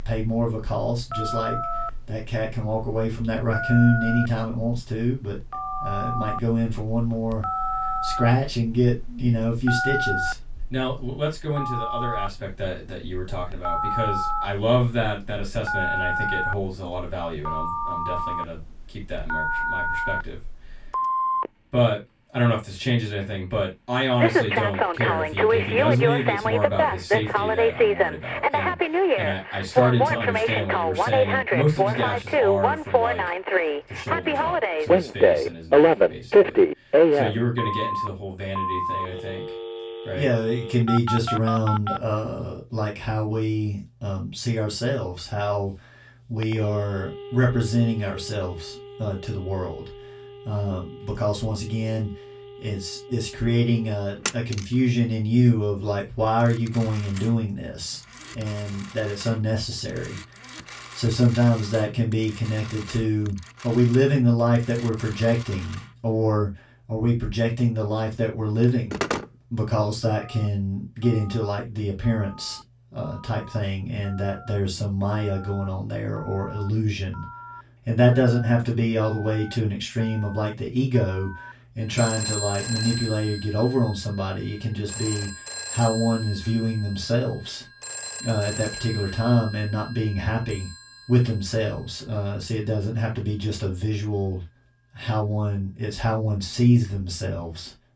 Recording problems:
off-mic speech; far
high frequencies cut off; noticeable; nothing above 8 kHz
room echo; slight; dies away in 0.2 s
alarms or sirens; very loud; throughout; as loud as the speech

